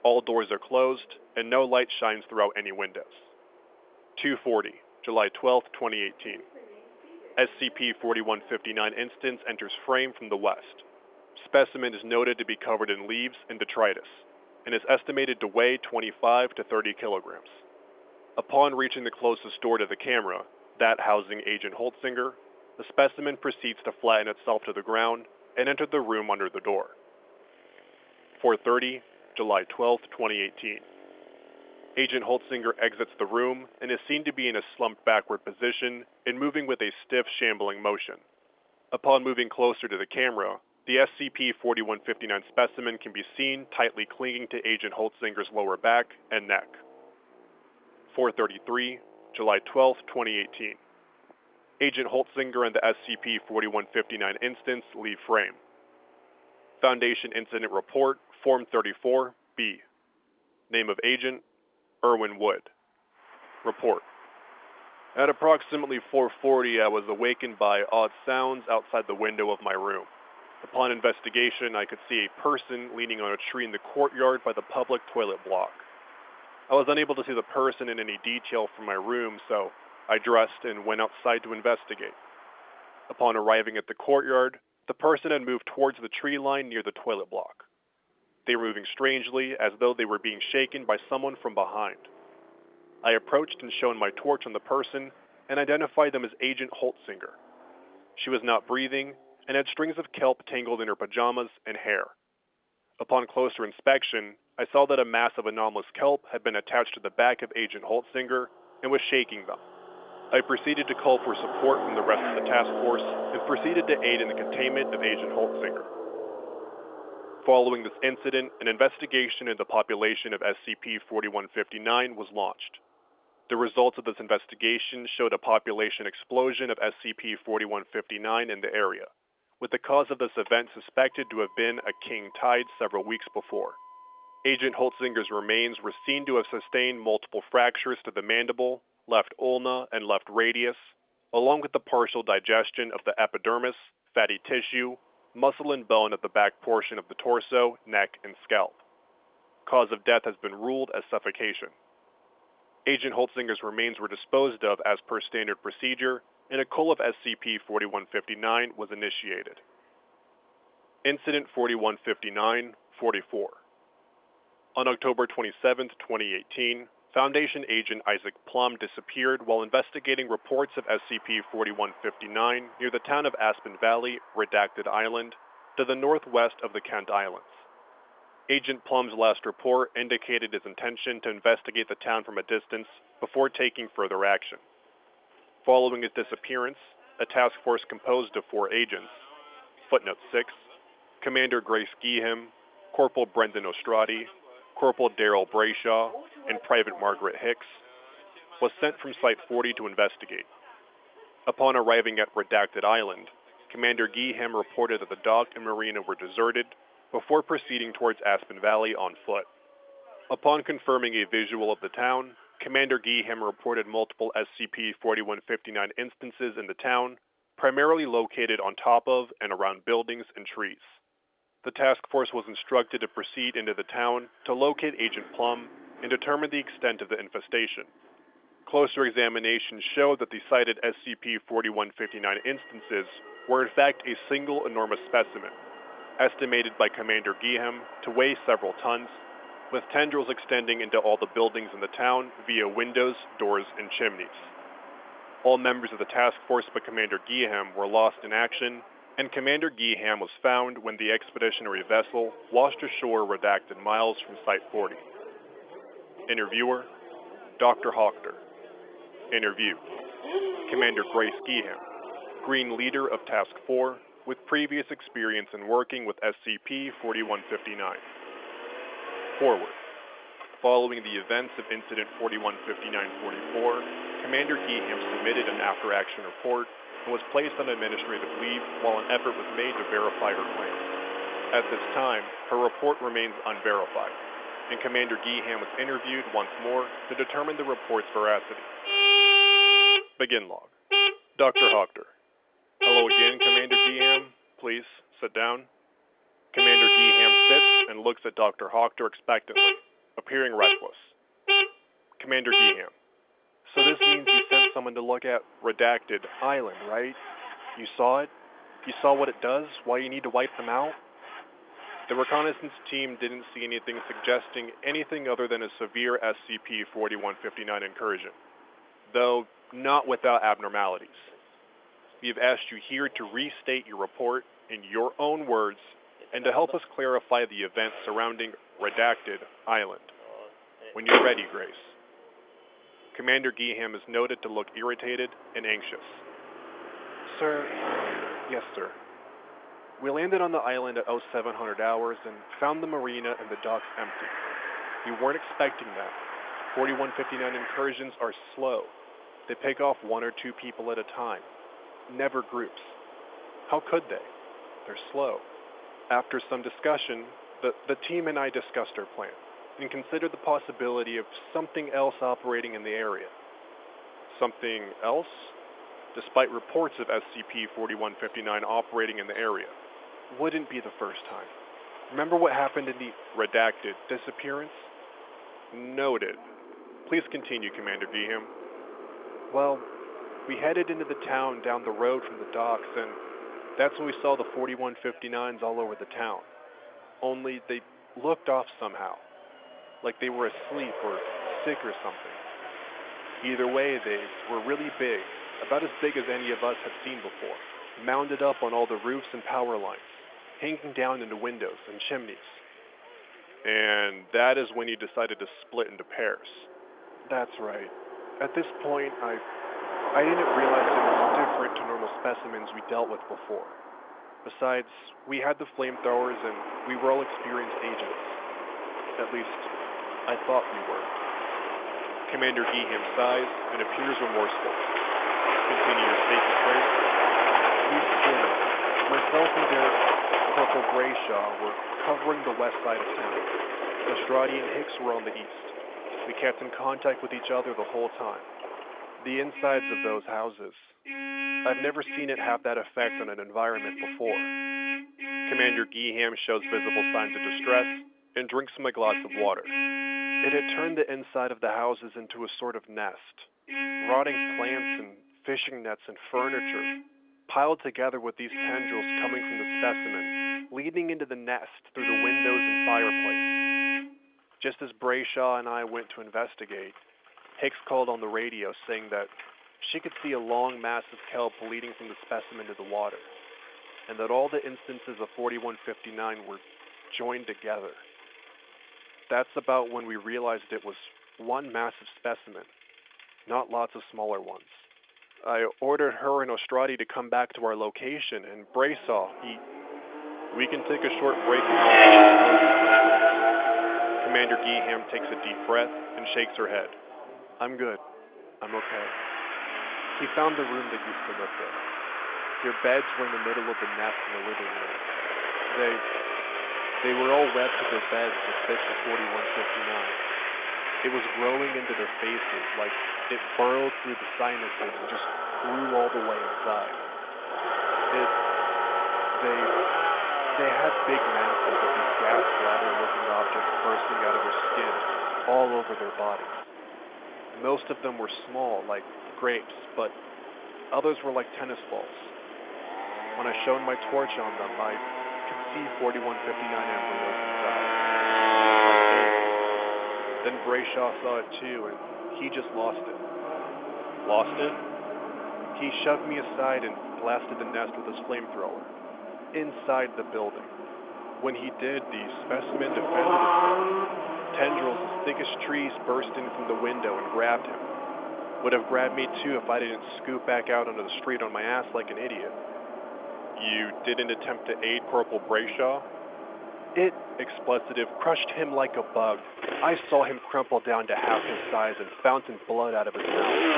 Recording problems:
phone-call audio; nothing above 3.5 kHz
traffic noise; very loud; throughout; 1 dB above the speech

